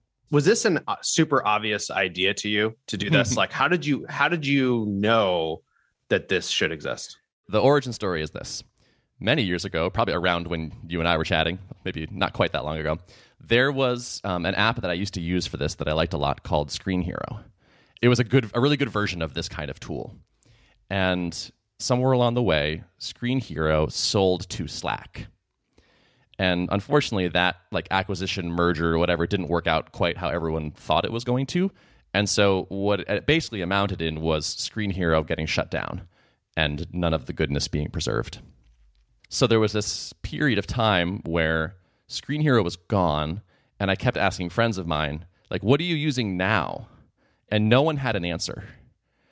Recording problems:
high frequencies cut off; noticeable; nothing above 8 kHz

